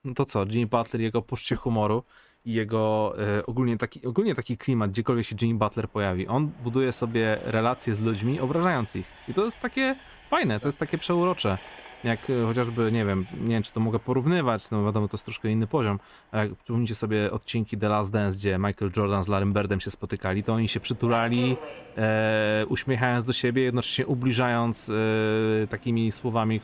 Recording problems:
high frequencies cut off; severe; nothing above 4 kHz
train or aircraft noise; faint; throughout; 20 dB below the speech

